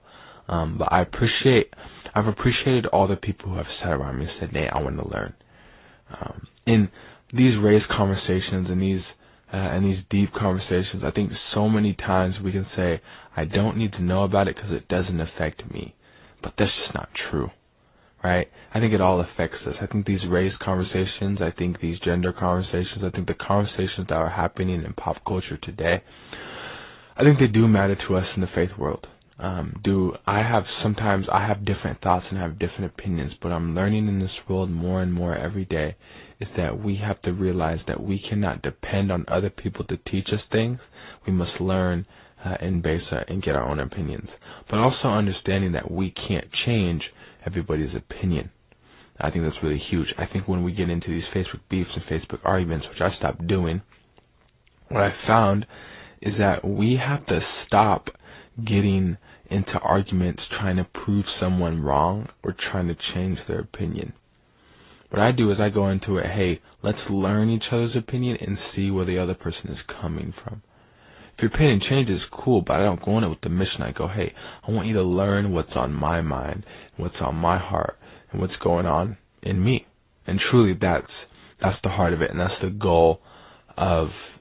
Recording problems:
high frequencies cut off; severe; nothing above 4 kHz
garbled, watery; slightly

